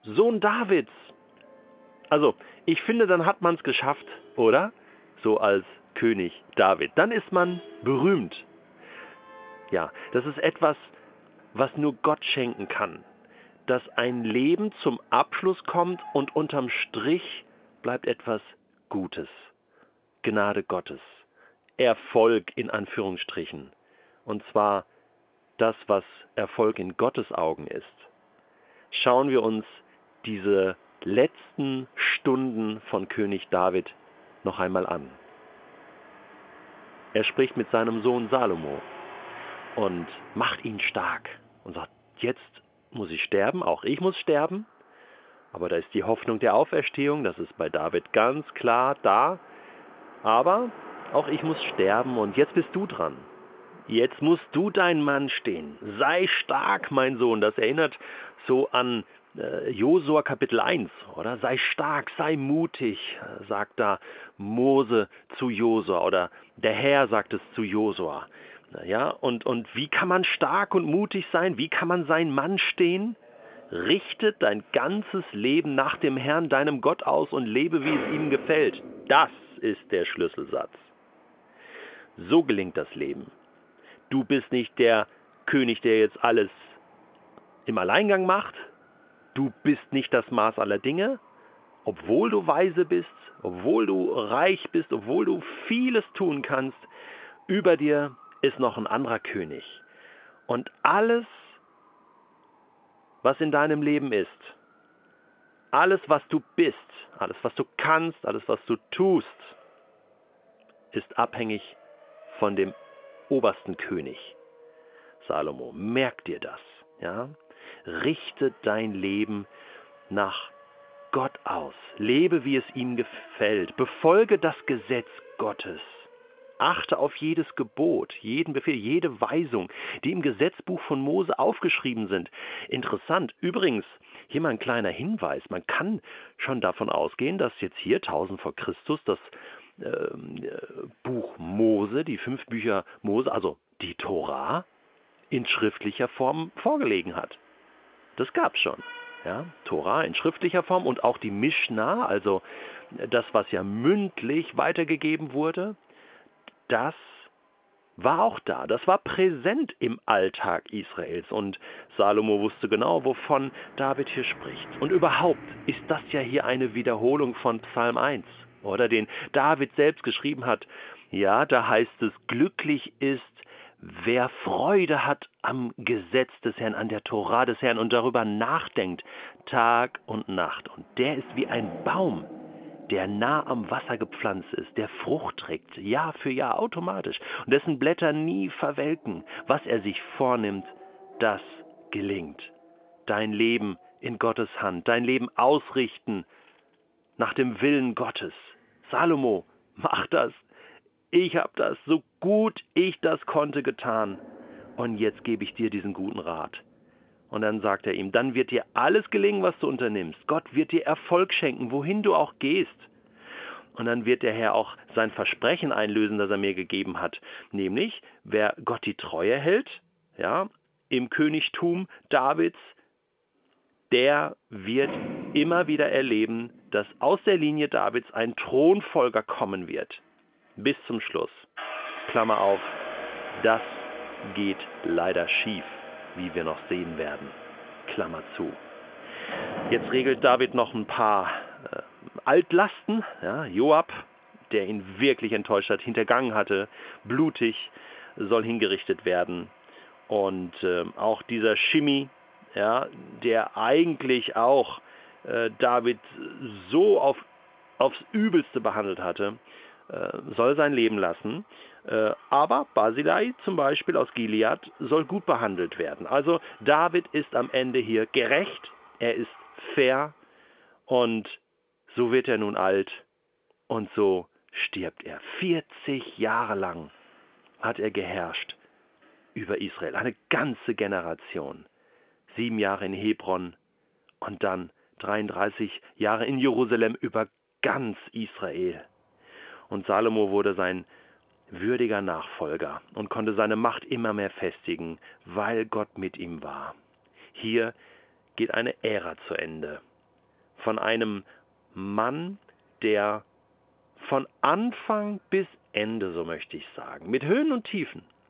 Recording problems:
phone-call audio; nothing above 3.5 kHz
traffic noise; faint; throughout; 20 dB below the speech

